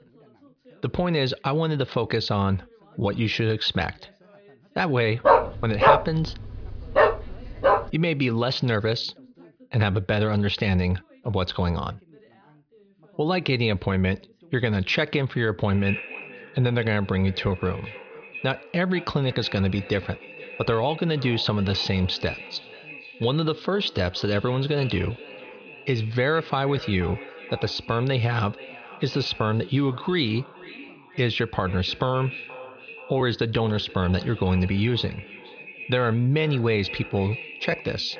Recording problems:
echo of what is said; noticeable; from 16 s on; 480 ms later, 15 dB below the speech
high frequencies cut off; noticeable; nothing above 5.5 kHz
background chatter; faint; throughout; 2 voices, 30 dB below the speech
dog barking; loud; from 5.5 to 8 s; peak 6 dB above the speech

